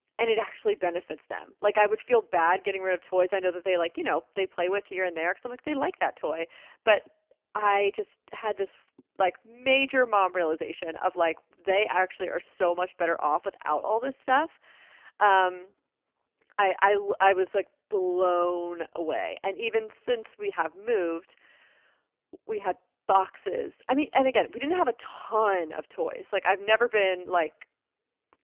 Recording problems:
phone-call audio; poor line; nothing above 3 kHz

